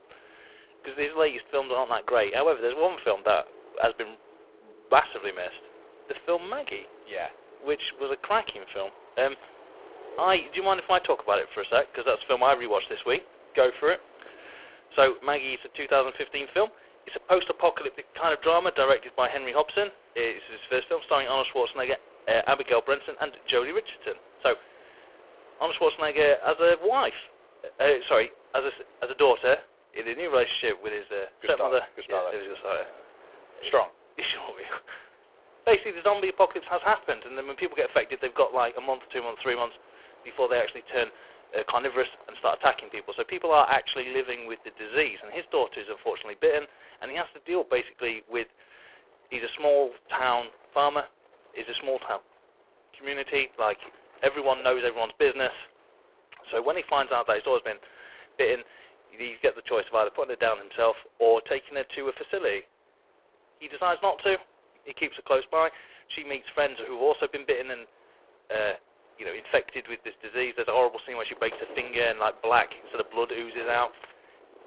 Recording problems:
phone-call audio; poor line
wind in the background; faint; throughout; 25 dB below the speech

